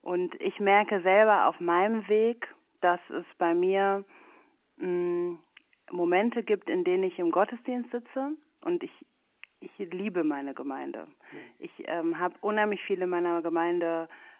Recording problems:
phone-call audio

